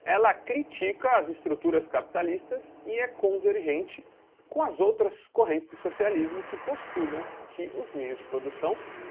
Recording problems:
phone-call audio; poor line
traffic noise; noticeable; throughout; 15 dB below the speech

